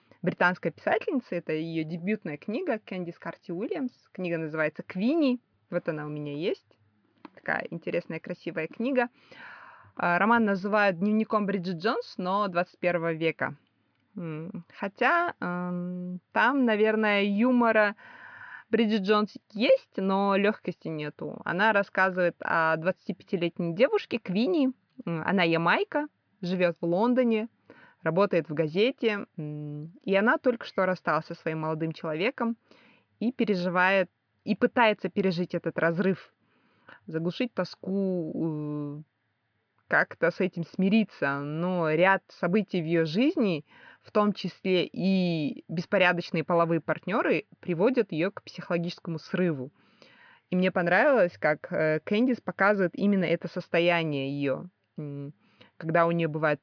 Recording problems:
high frequencies cut off; noticeable; nothing above 5.5 kHz
muffled; very slightly; fading above 4 kHz

